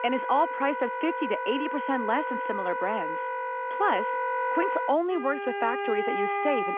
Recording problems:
phone-call audio
background music; loud; throughout; 2 dB below the speech

